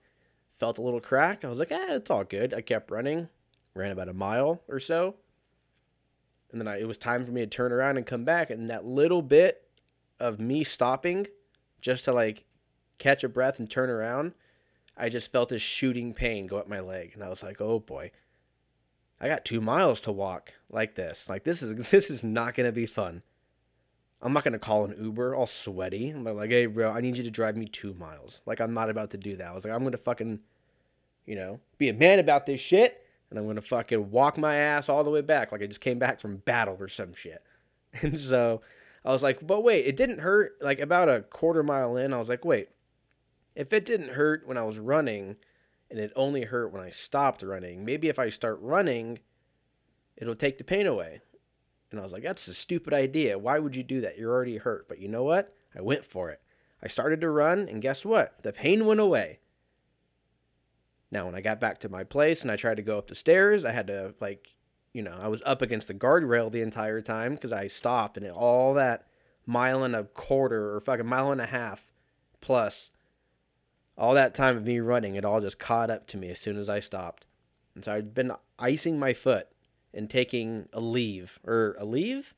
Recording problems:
high frequencies cut off; severe; nothing above 4 kHz

